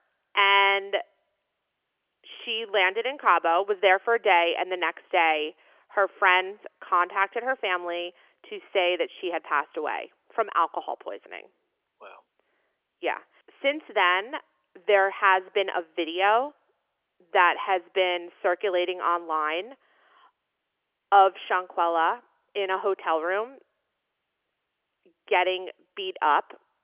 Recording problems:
phone-call audio; nothing above 3 kHz

